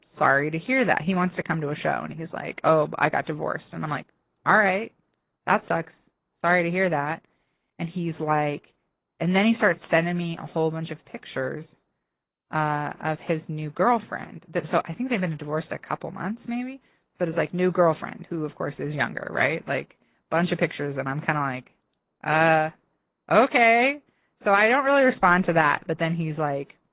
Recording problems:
high frequencies cut off; severe; nothing above 4 kHz
garbled, watery; slightly

